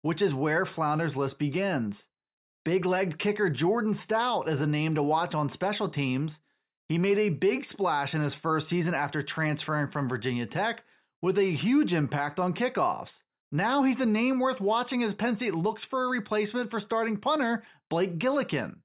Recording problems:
high frequencies cut off; severe; nothing above 4 kHz

